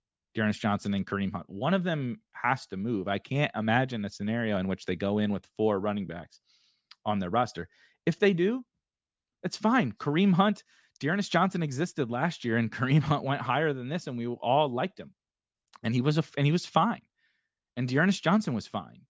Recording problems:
high frequencies cut off; noticeable; nothing above 8 kHz

